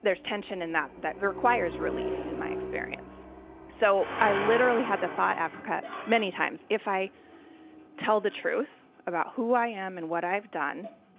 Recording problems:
phone-call audio
traffic noise; loud; throughout; 7 dB below the speech

